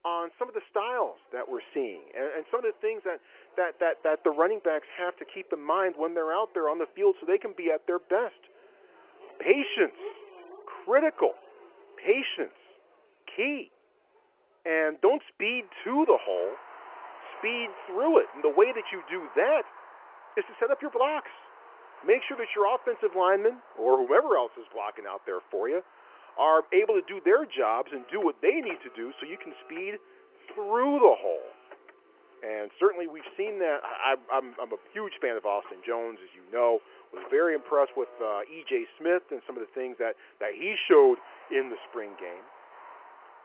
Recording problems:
phone-call audio
traffic noise; faint; throughout; 20 dB below the speech

